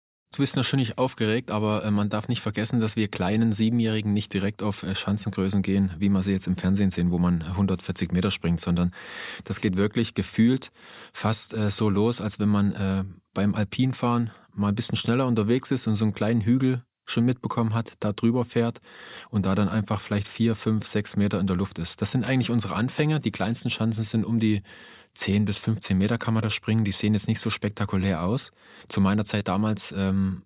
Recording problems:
high frequencies cut off; severe; nothing above 4 kHz

